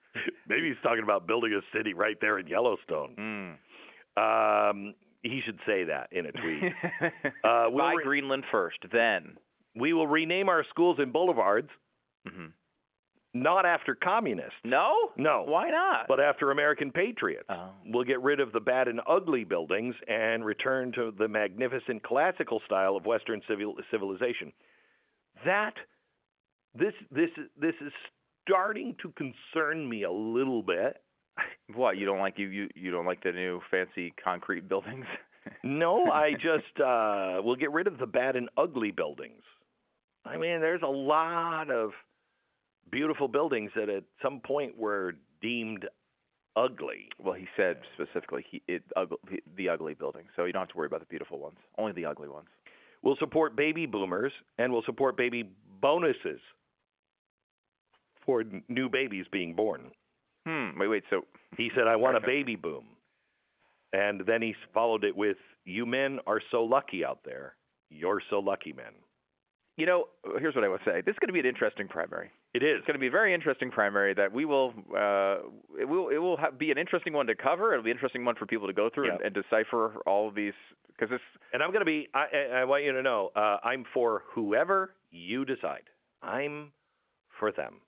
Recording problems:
phone-call audio; nothing above 3.5 kHz

